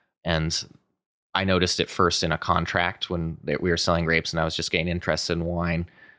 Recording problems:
high frequencies cut off; noticeable; nothing above 8 kHz

